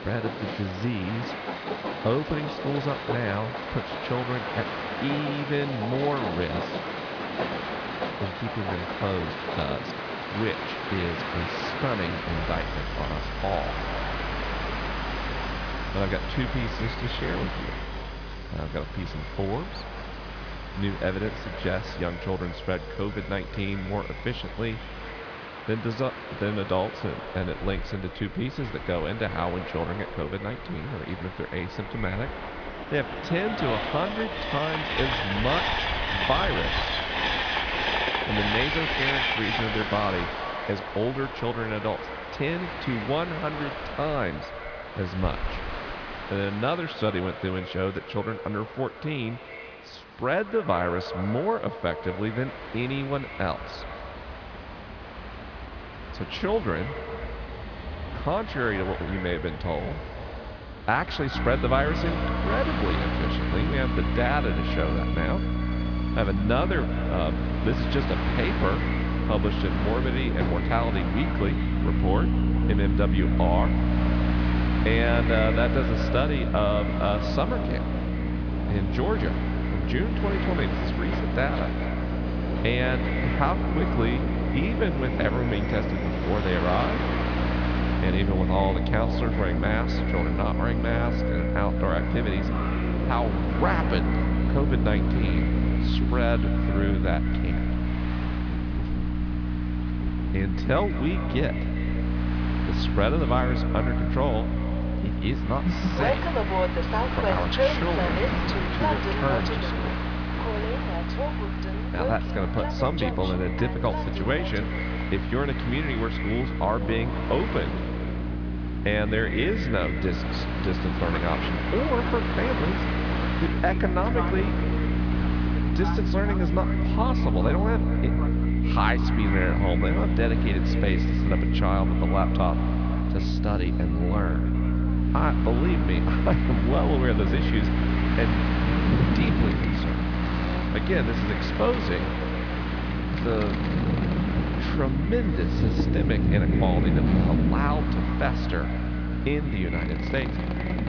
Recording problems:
echo of what is said; strong; throughout; 190 ms later, 10 dB below the speech
high frequencies cut off; noticeable; nothing above 5.5 kHz
electrical hum; loud; from 1:01 on; 60 Hz, 7 dB below the speech
train or aircraft noise; loud; throughout; 3 dB below the speech

